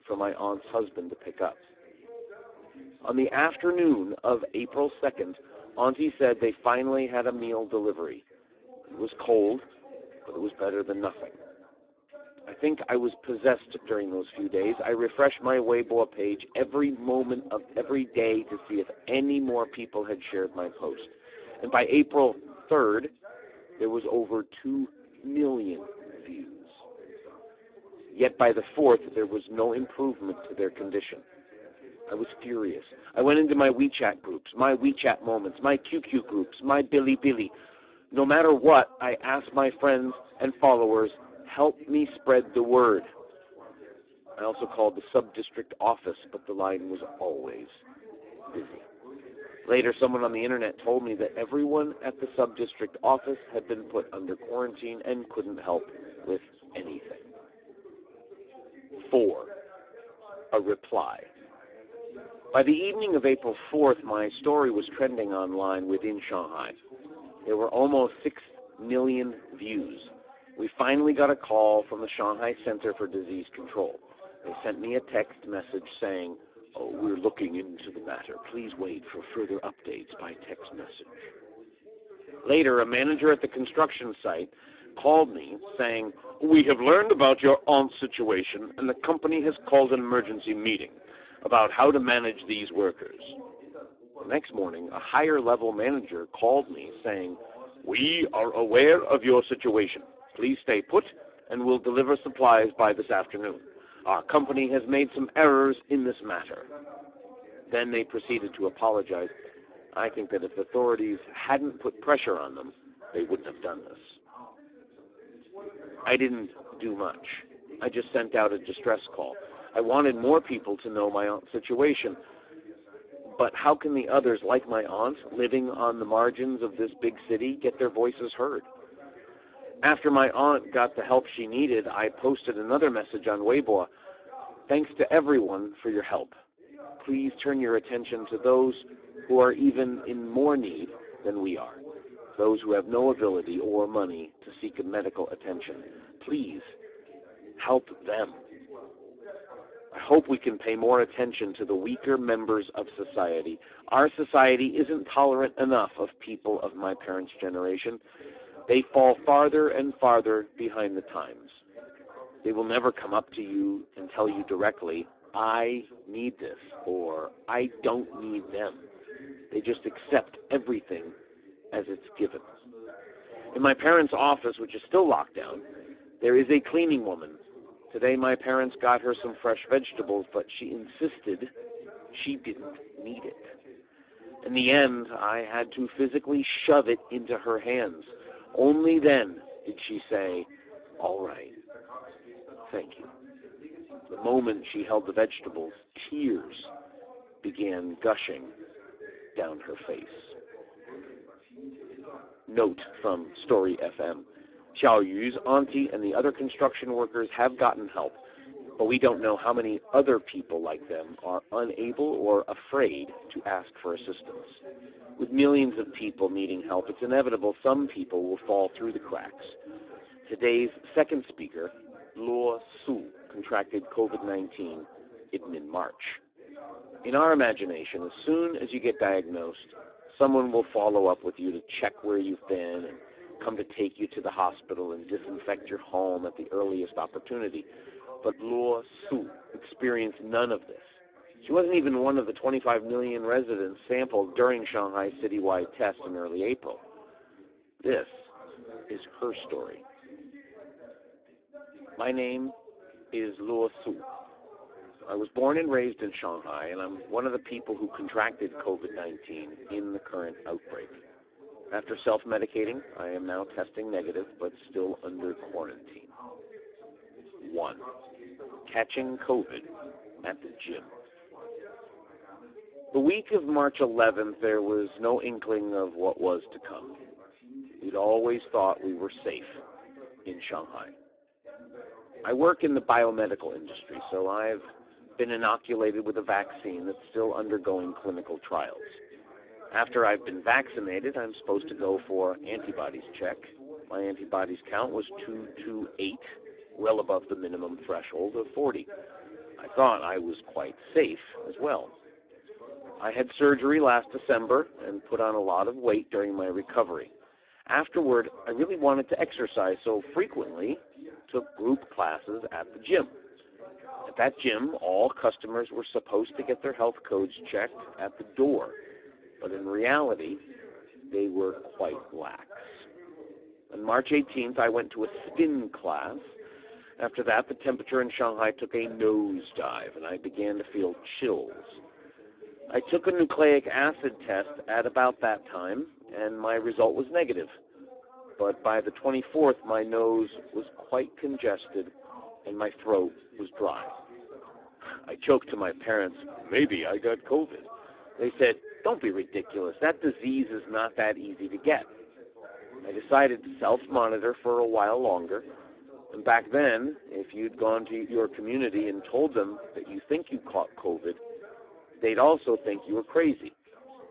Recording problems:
phone-call audio; poor line
background chatter; faint; throughout; 2 voices, 20 dB below the speech

